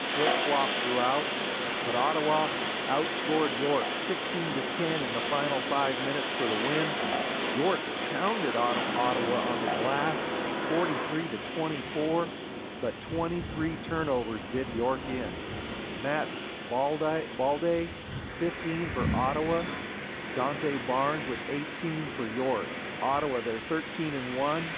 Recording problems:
phone-call audio; nothing above 3.5 kHz
wind in the background; loud; throughout; 1 dB below the speech

